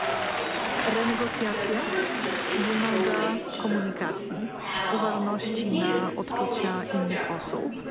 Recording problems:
high frequencies cut off; severe; nothing above 4 kHz
chatter from many people; very loud; throughout; 2 dB above the speech

